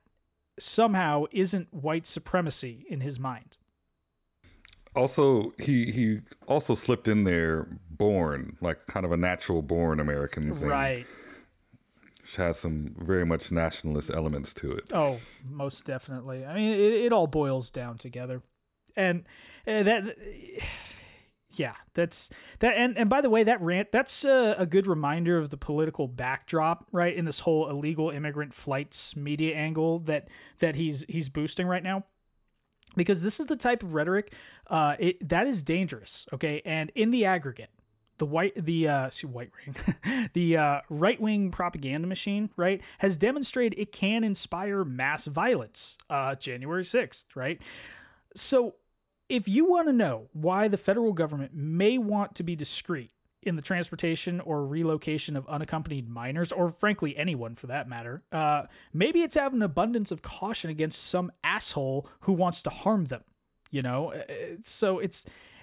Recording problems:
high frequencies cut off; severe; nothing above 4 kHz

